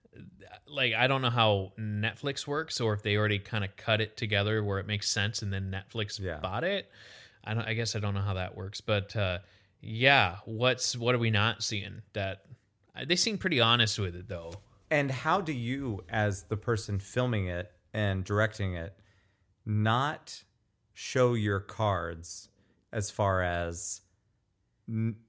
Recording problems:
high frequencies cut off; noticeable; nothing above 8 kHz

